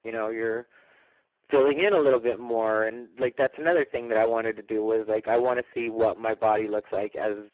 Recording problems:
phone-call audio; poor line
distortion; slight; 4% of the sound clipped

